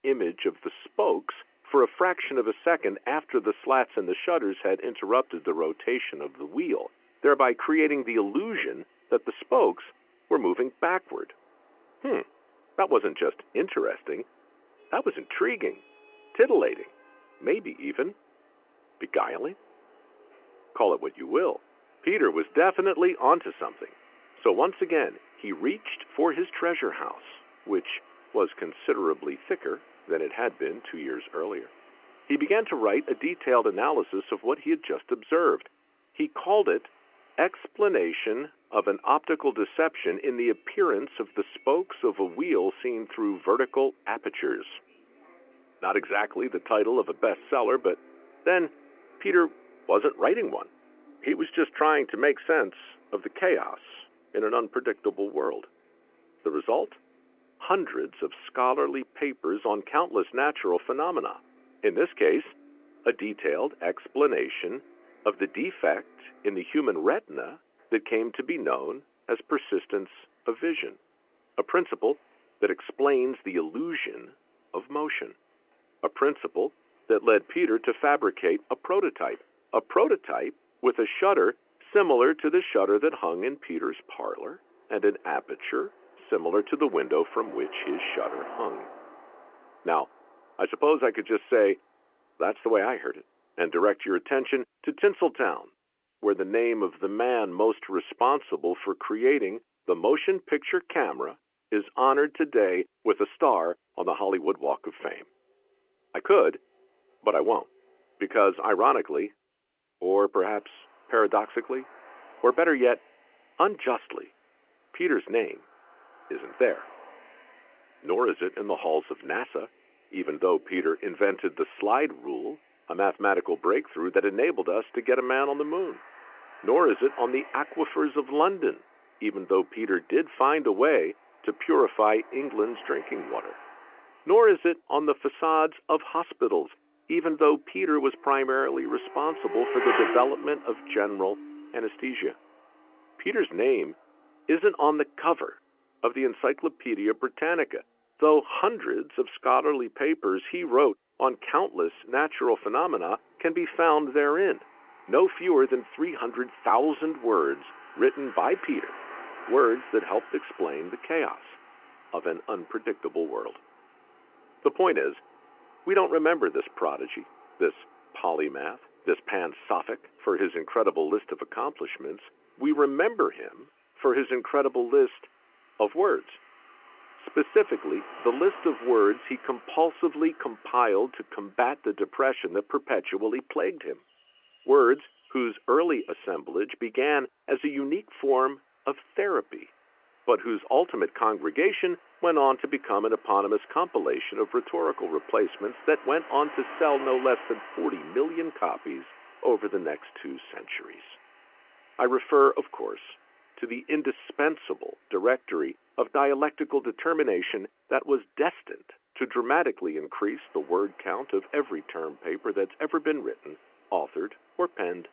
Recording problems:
phone-call audio
traffic noise; noticeable; throughout; 20 dB below the speech

